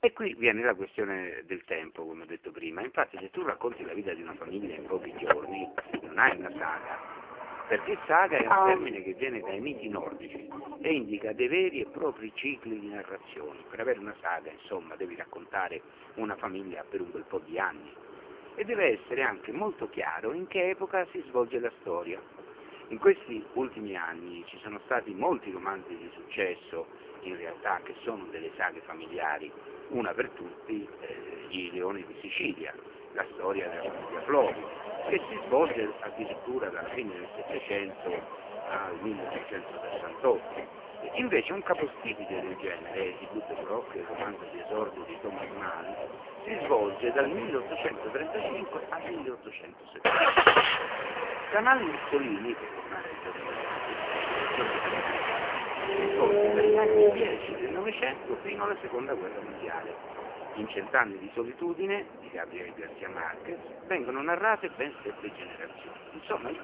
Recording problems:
phone-call audio; poor line
traffic noise; very loud; throughout; as loud as the speech

